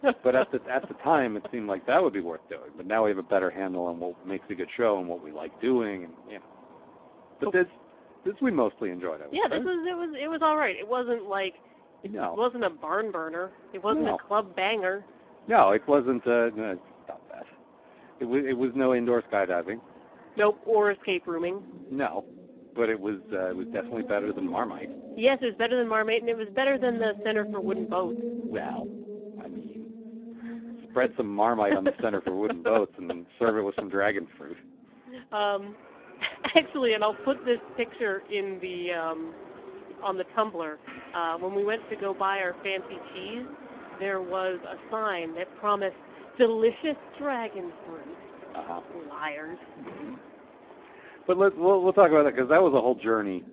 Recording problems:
phone-call audio; poor line
traffic noise; noticeable; throughout; 15 dB below the speech

